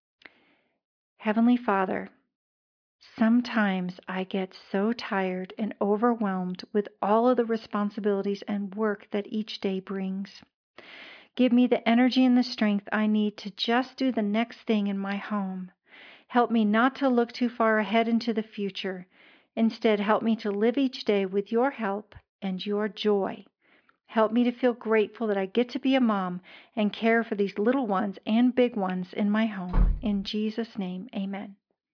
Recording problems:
high frequencies cut off; noticeable; nothing above 5.5 kHz
door banging; noticeable; at 30 s; peak 2 dB below the speech

